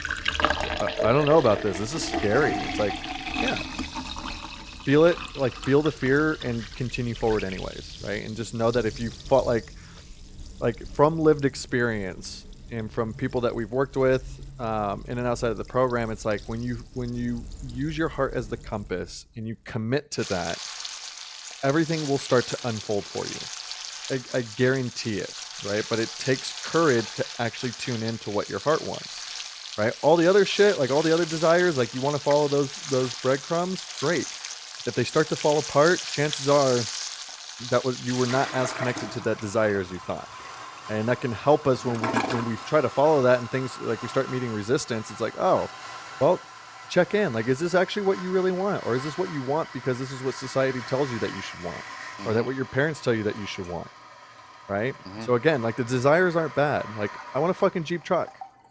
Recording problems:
high frequencies cut off; noticeable; nothing above 8 kHz
household noises; loud; throughout; 9 dB below the speech

